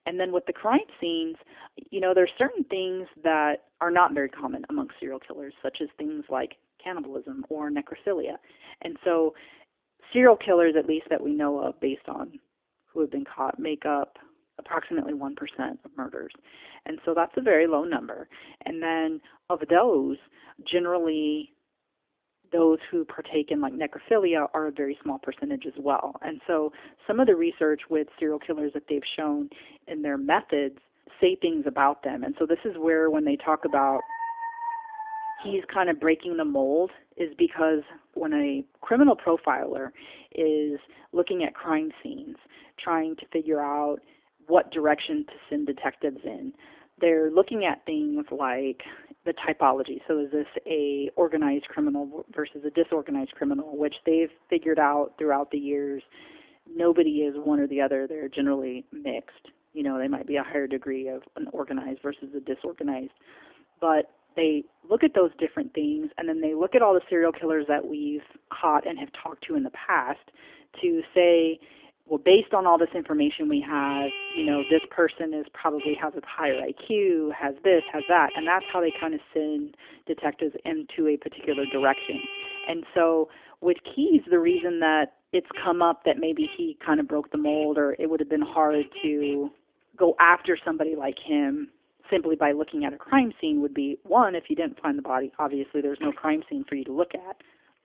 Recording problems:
phone-call audio; nothing above 3.5 kHz
traffic noise; noticeable; throughout; 10 dB below the speech
dog barking; noticeable; from 34 to 36 s; peak 7 dB below the speech

